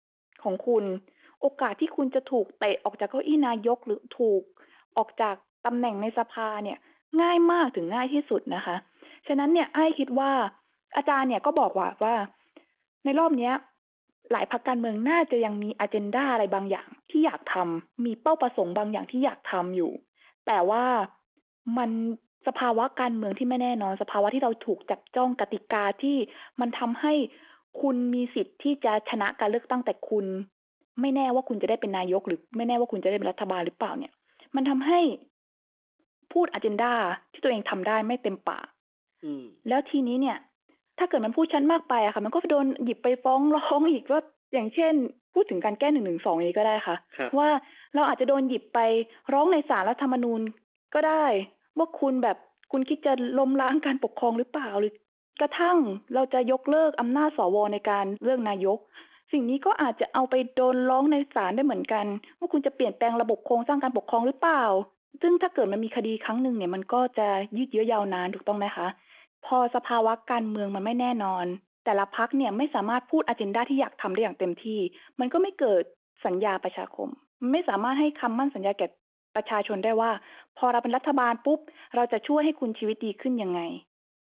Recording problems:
phone-call audio

